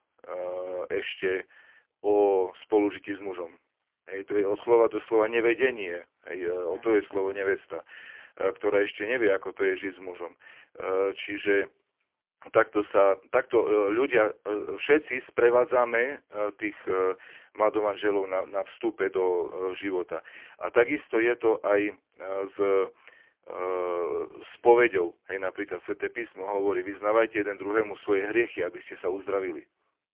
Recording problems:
phone-call audio; poor line; nothing above 3 kHz

